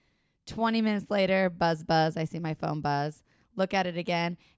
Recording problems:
high frequencies cut off; noticeable; nothing above 8 kHz

